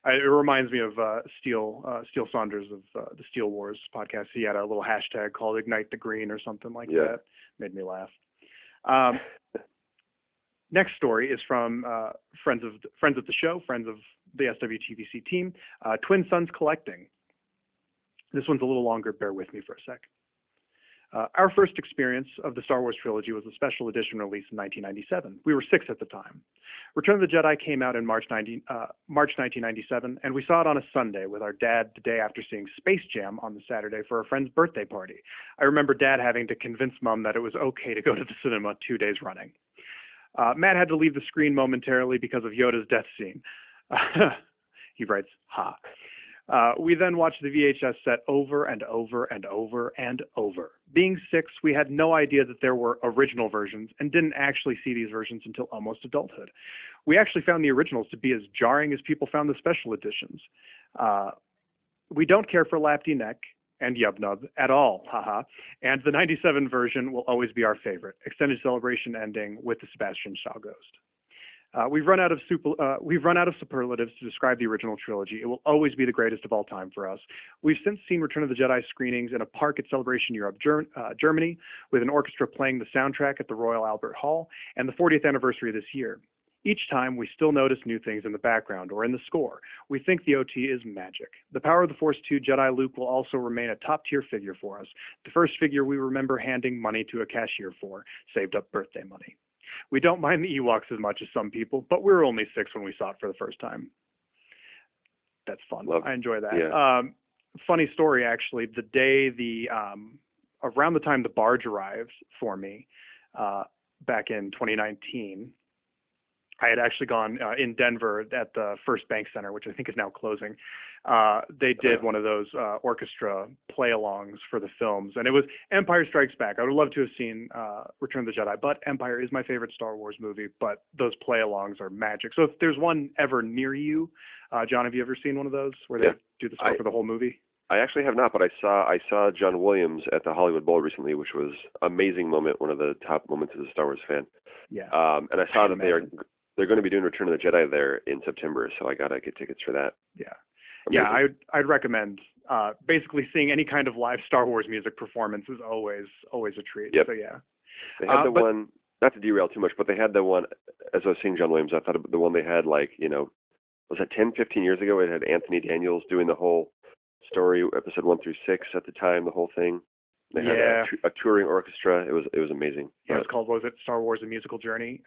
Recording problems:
phone-call audio; nothing above 3 kHz

